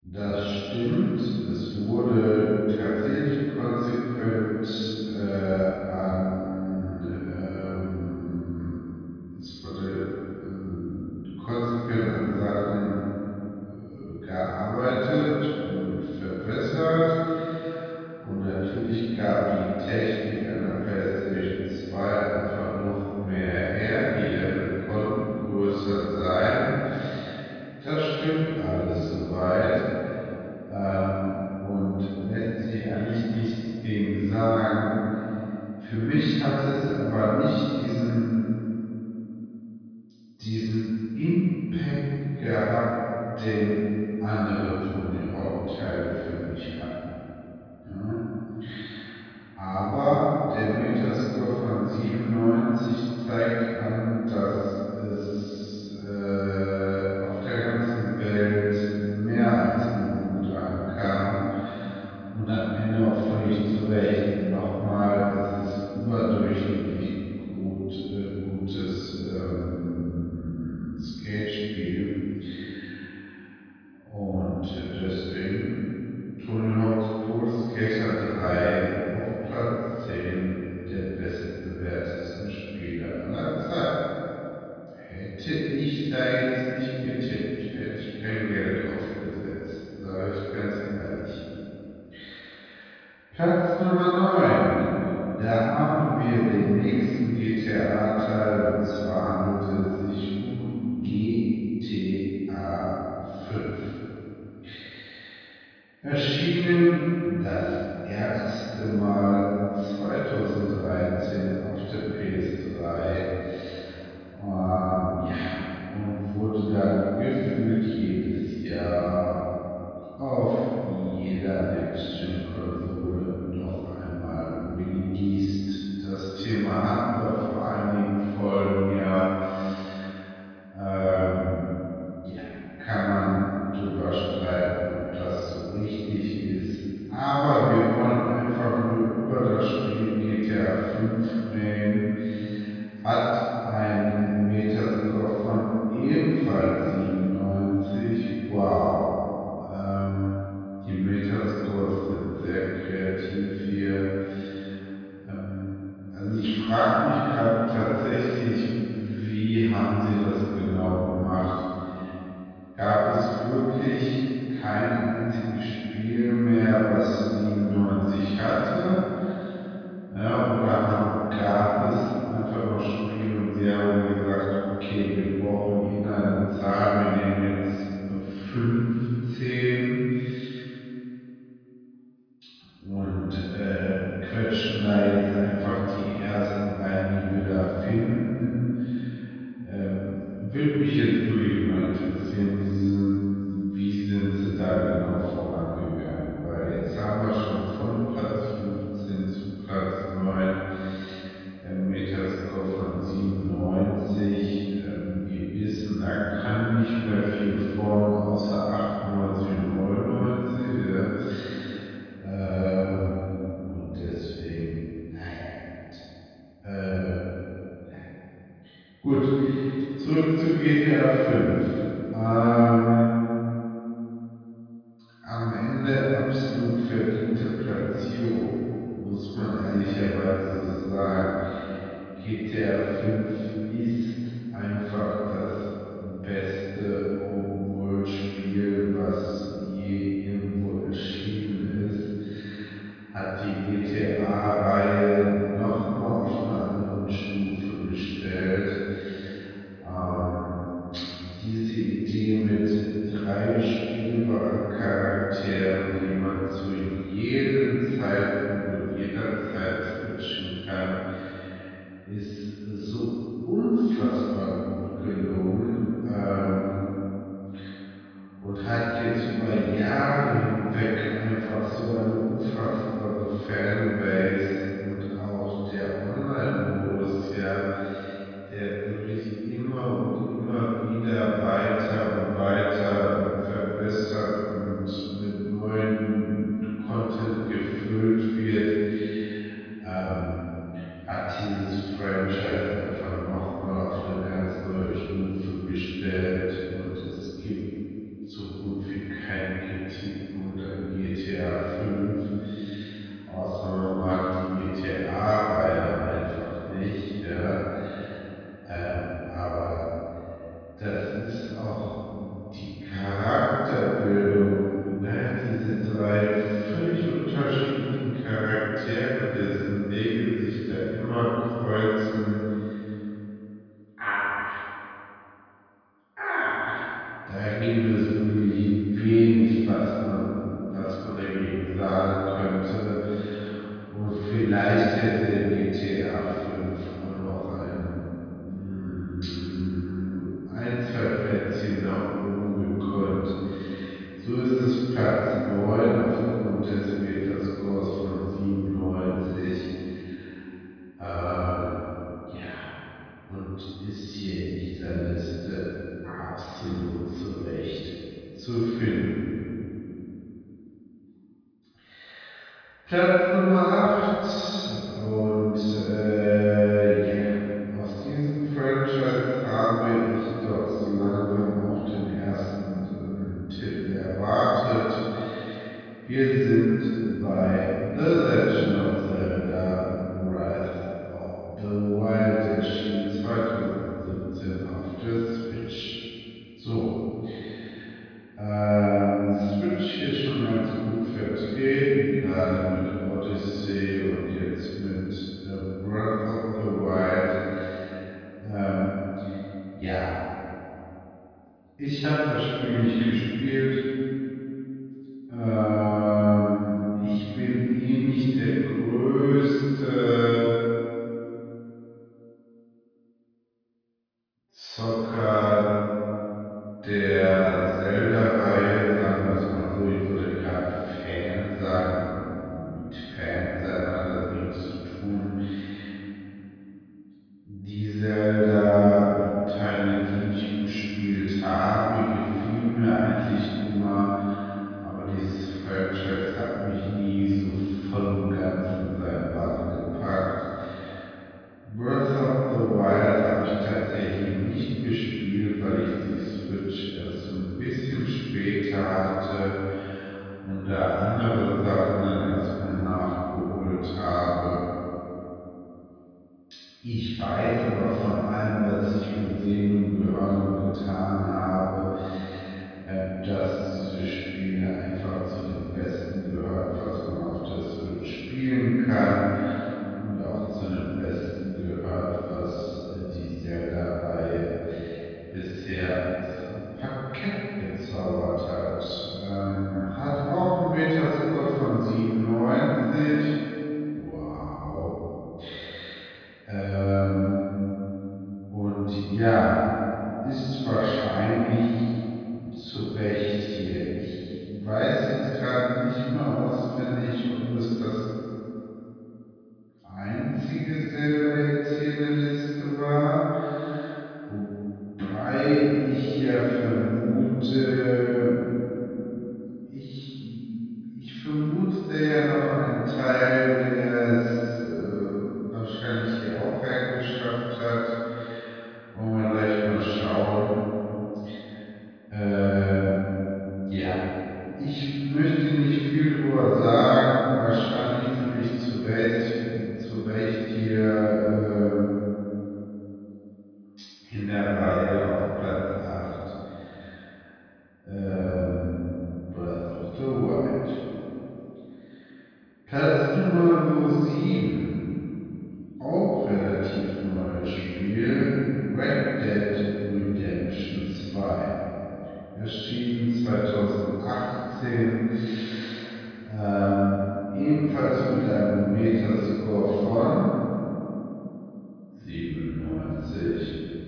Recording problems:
room echo; strong; dies away in 2.9 s
off-mic speech; far
wrong speed, natural pitch; too slow; 0.5 times normal speed
high frequencies cut off; noticeable; nothing above 5.5 kHz
echo of what is said; faint; throughout; 170 ms later, 20 dB below the speech

